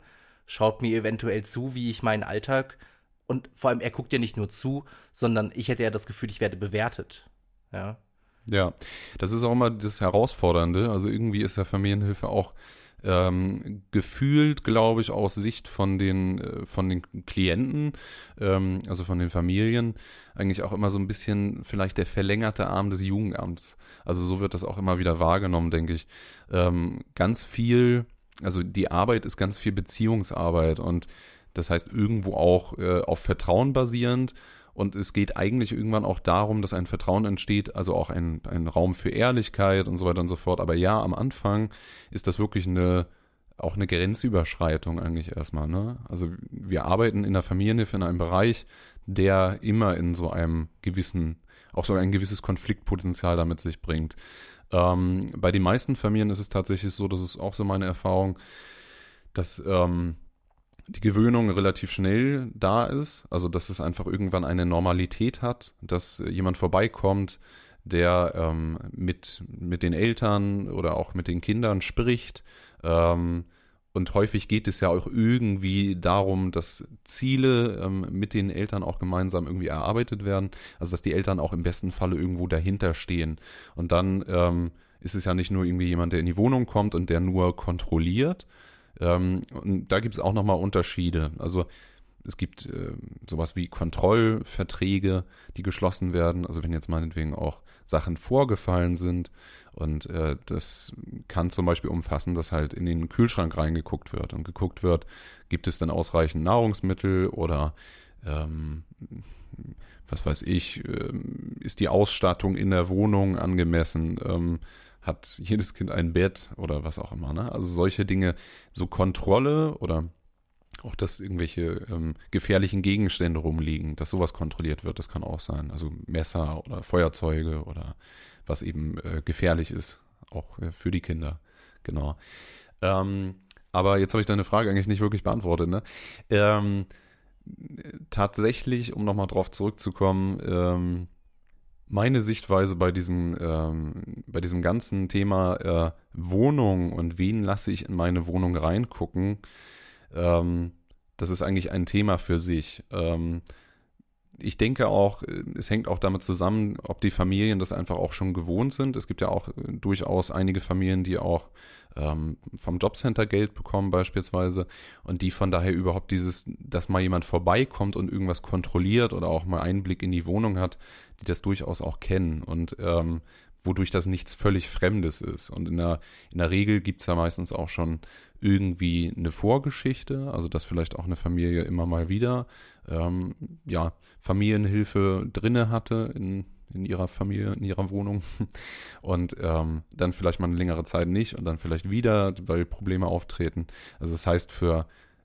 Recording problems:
high frequencies cut off; severe; nothing above 4 kHz

